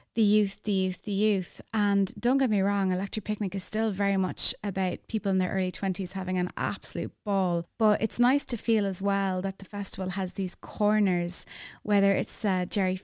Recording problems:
high frequencies cut off; severe; nothing above 4 kHz

